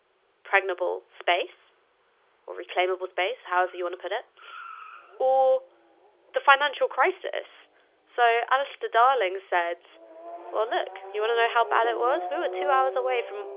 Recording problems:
phone-call audio; nothing above 3.5 kHz
traffic noise; noticeable; throughout; 10 dB below the speech

